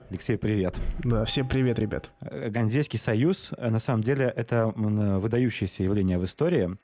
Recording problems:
high frequencies cut off; severe; nothing above 4 kHz
alarms or sirens; noticeable; throughout; 15 dB below the speech

